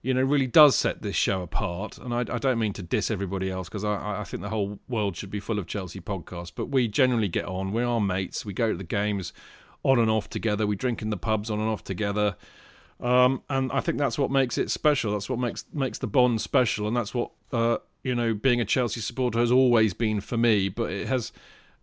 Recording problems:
high frequencies cut off; noticeable; nothing above 8 kHz

